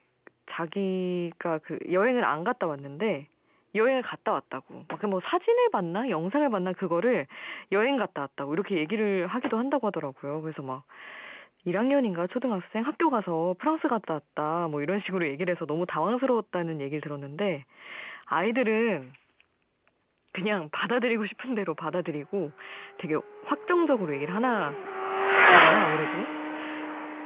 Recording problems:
phone-call audio
traffic noise; very loud; throughout; 5 dB above the speech

